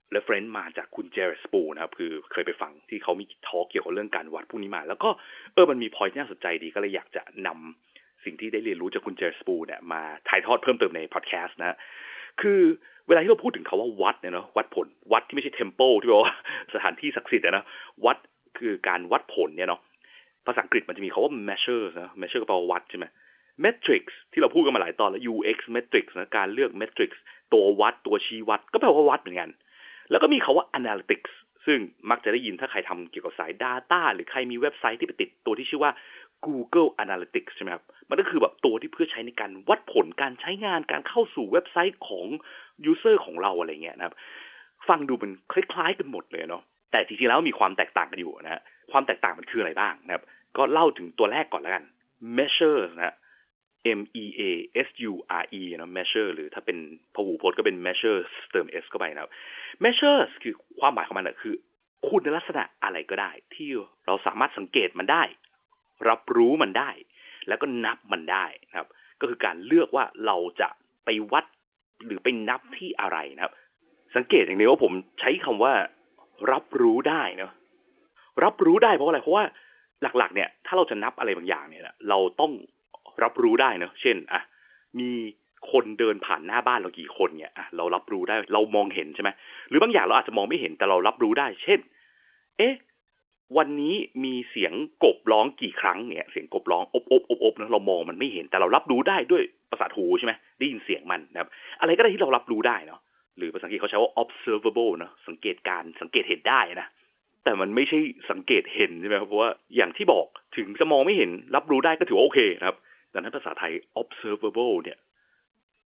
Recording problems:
phone-call audio; nothing above 3.5 kHz

